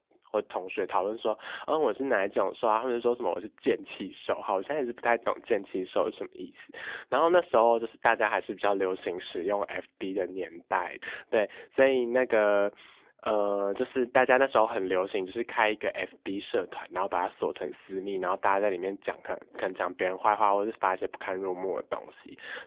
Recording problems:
phone-call audio; nothing above 3.5 kHz

